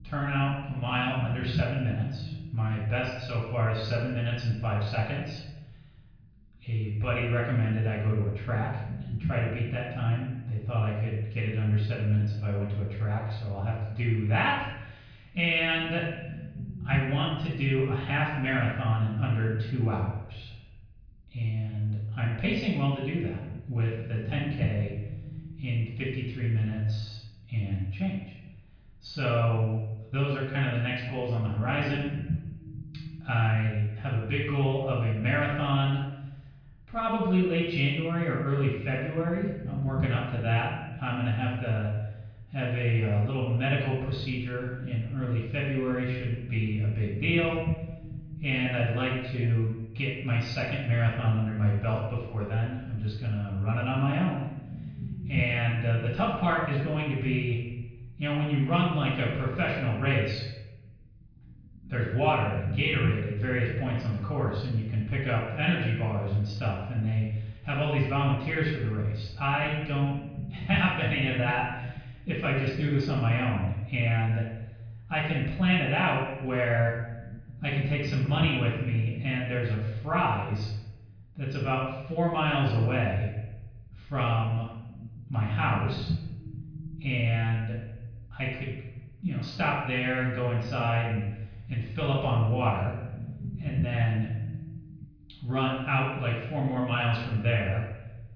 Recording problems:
off-mic speech; far
room echo; noticeable; dies away in 0.8 s
high frequencies cut off; noticeable; nothing above 5.5 kHz
low rumble; noticeable; throughout; 20 dB below the speech

